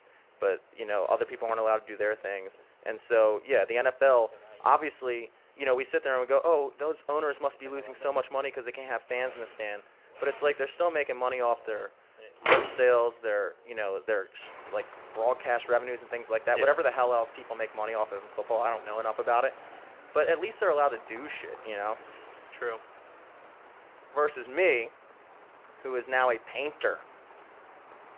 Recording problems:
phone-call audio
traffic noise; noticeable; throughout; 10 dB below the speech

